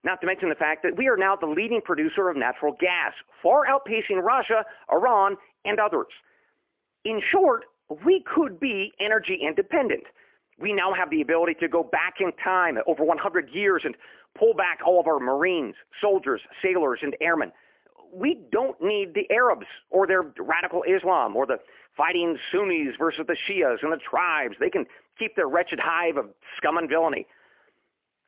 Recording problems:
phone-call audio; poor line; nothing above 3 kHz

